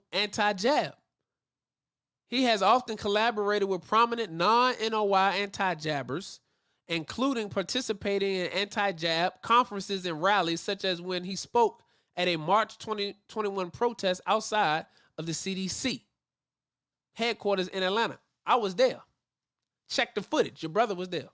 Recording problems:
high frequencies cut off; noticeable; nothing above 8 kHz

